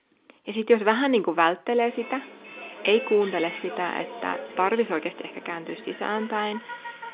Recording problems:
phone-call audio
traffic noise; noticeable; from 2 s on; 15 dB below the speech

